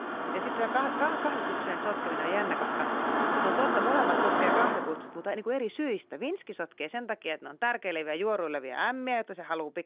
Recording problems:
phone-call audio; nothing above 3.5 kHz
traffic noise; very loud; throughout; 3 dB above the speech

